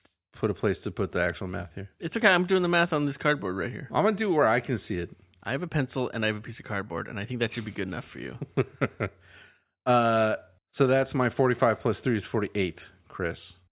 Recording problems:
high frequencies cut off; severe; nothing above 4 kHz

